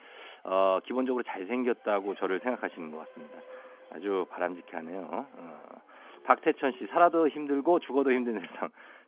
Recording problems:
phone-call audio
traffic noise; faint; throughout; 25 dB below the speech

